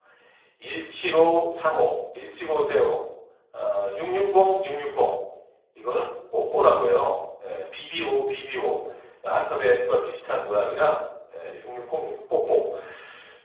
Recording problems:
phone-call audio; poor line; nothing above 3.5 kHz
off-mic speech; far
room echo; noticeable; dies away in 0.6 s

